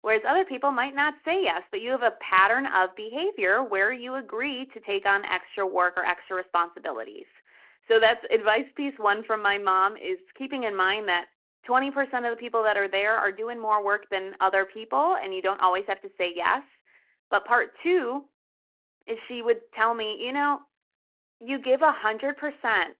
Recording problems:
phone-call audio

